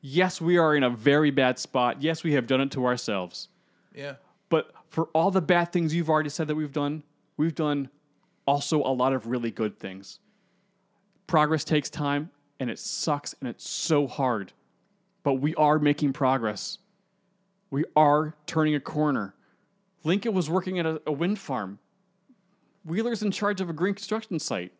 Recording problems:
high frequencies cut off; noticeable; nothing above 8 kHz

